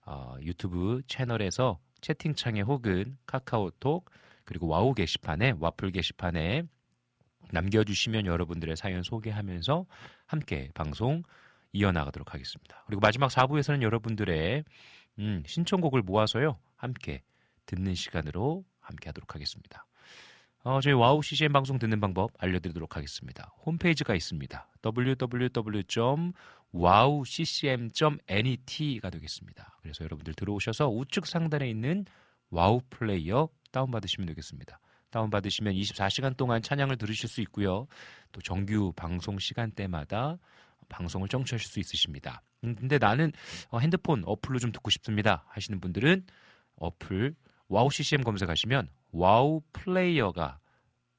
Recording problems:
high frequencies cut off; noticeable; nothing above 8 kHz

